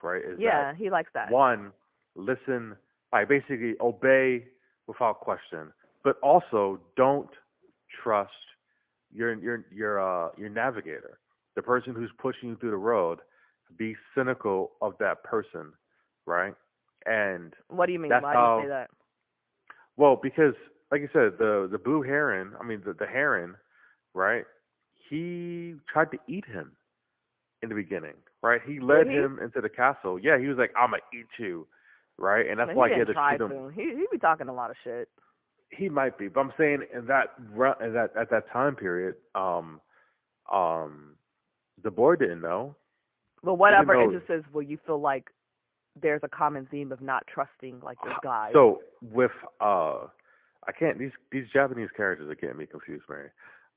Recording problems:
phone-call audio; poor line; nothing above 3 kHz
muffled; very slightly; fading above 2 kHz

